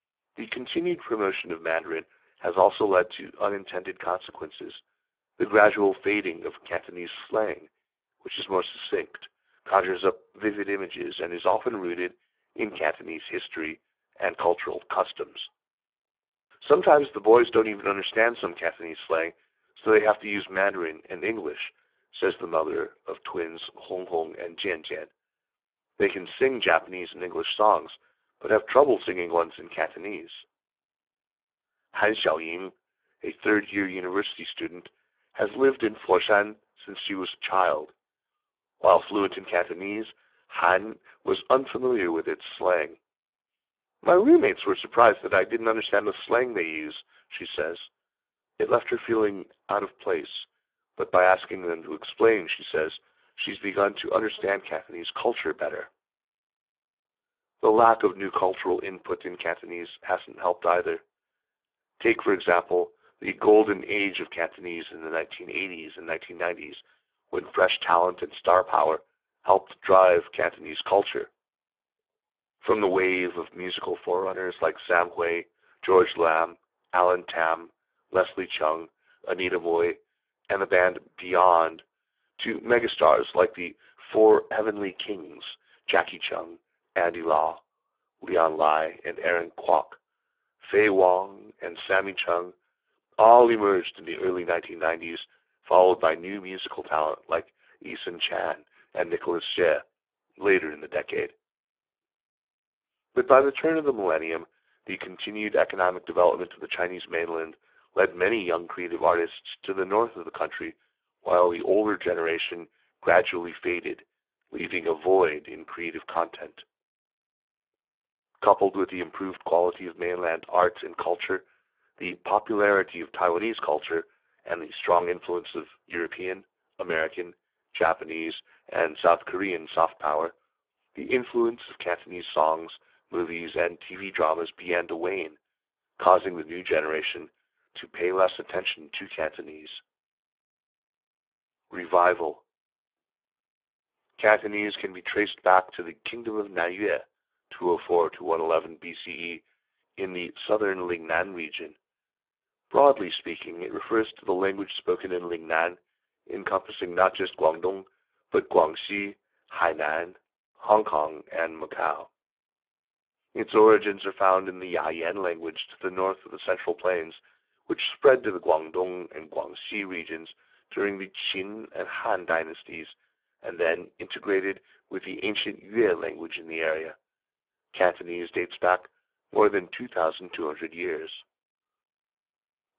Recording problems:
phone-call audio; poor line

